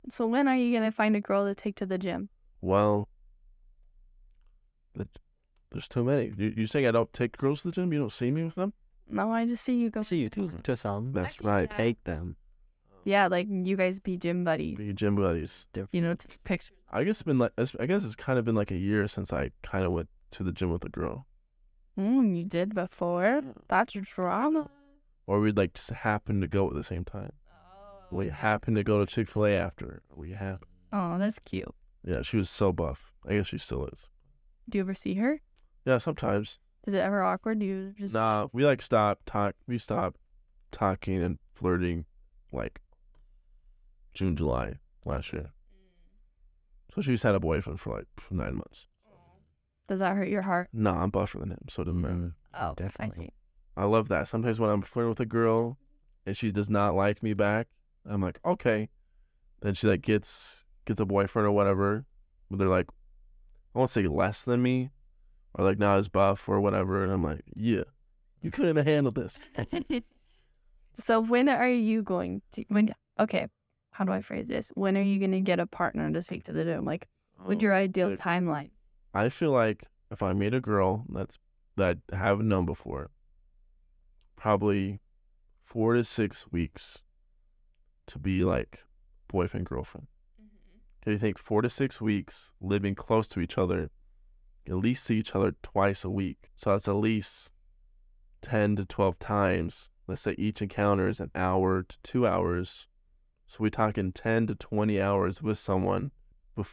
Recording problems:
high frequencies cut off; severe; nothing above 4 kHz

